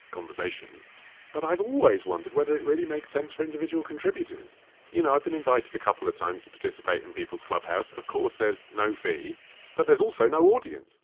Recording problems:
phone-call audio; poor line
traffic noise; faint; throughout; 25 dB below the speech

